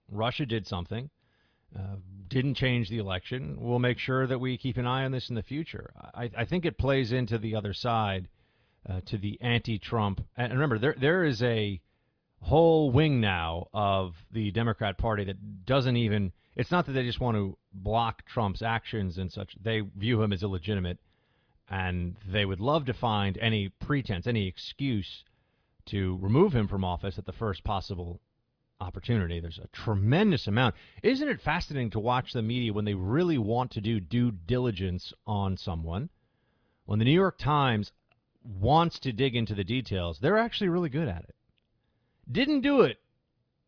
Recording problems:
high frequencies cut off; noticeable; nothing above 5.5 kHz

